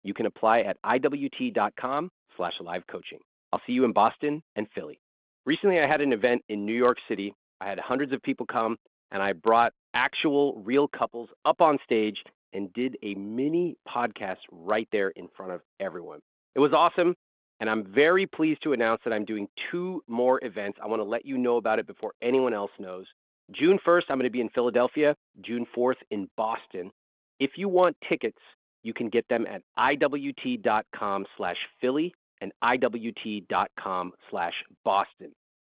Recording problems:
phone-call audio

